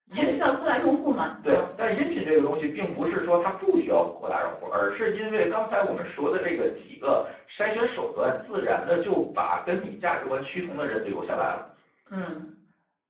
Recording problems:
off-mic speech; far
room echo; slight; dies away in 0.4 s
phone-call audio

